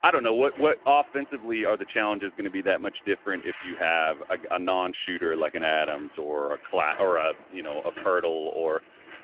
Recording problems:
phone-call audio
traffic noise; faint; throughout; 20 dB below the speech

